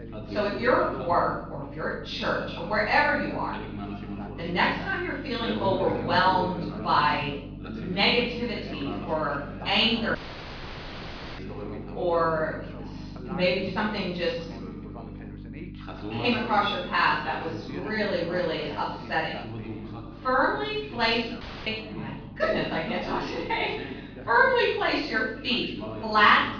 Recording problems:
off-mic speech; far
room echo; noticeable; dies away in 0.7 s
high frequencies cut off; noticeable; nothing above 5.5 kHz
background chatter; noticeable; throughout; 2 voices, 15 dB below the speech
electrical hum; faint; throughout; 50 Hz, 25 dB below the speech
audio cutting out; at 10 s for 1 s and at 21 s

